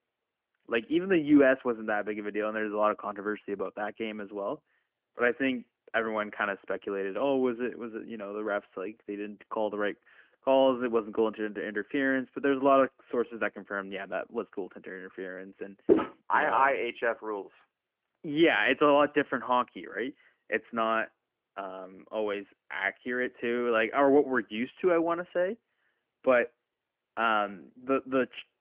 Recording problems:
phone-call audio; nothing above 3 kHz
footsteps; loud; at 16 s; peak 2 dB above the speech

